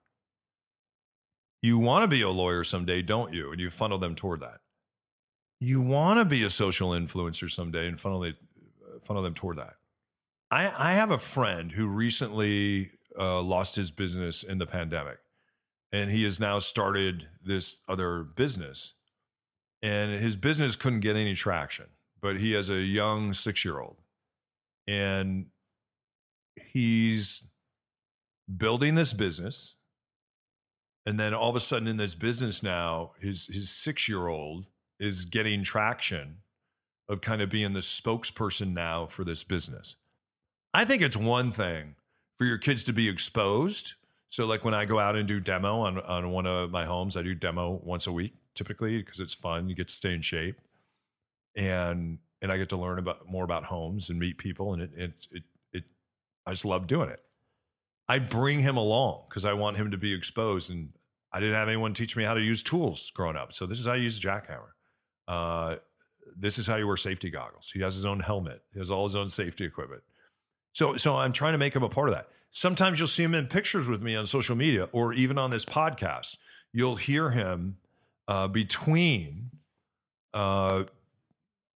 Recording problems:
high frequencies cut off; severe; nothing above 4 kHz

